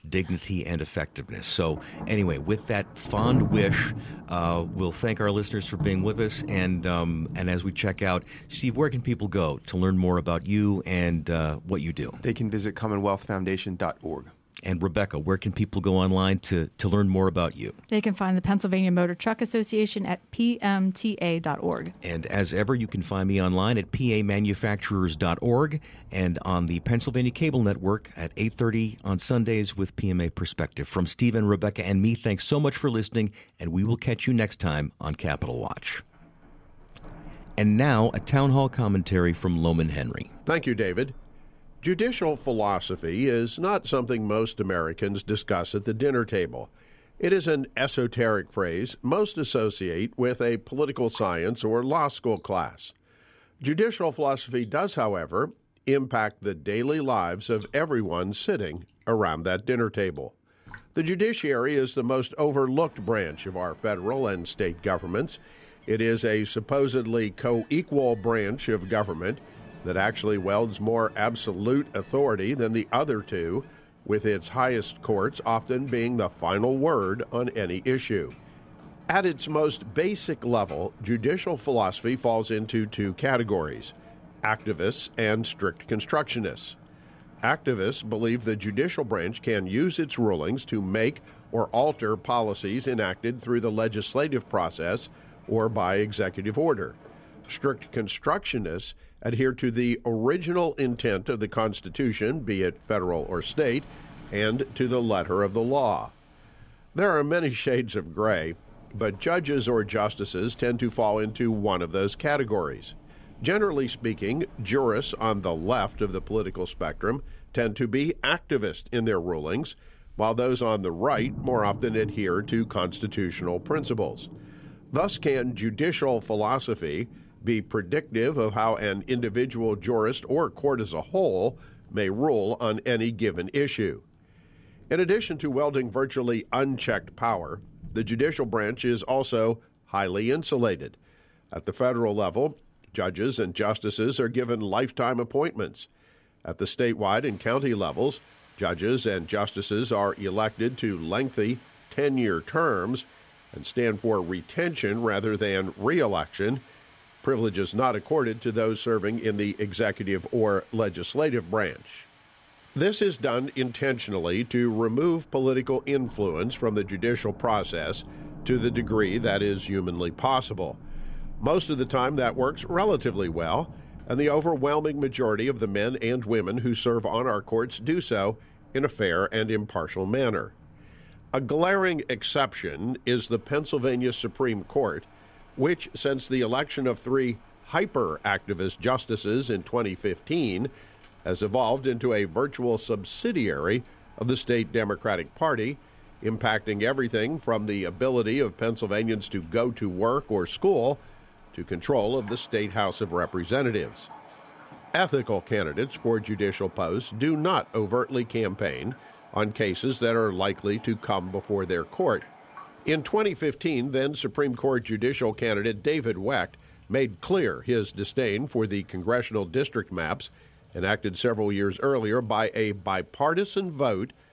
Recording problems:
high frequencies cut off; severe; nothing above 4 kHz
rain or running water; noticeable; throughout; 20 dB below the speech

